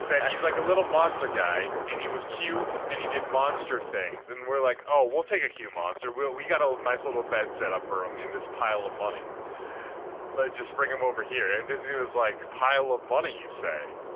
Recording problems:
phone-call audio; poor line; nothing above 3 kHz
traffic noise; loud; throughout; 8 dB below the speech

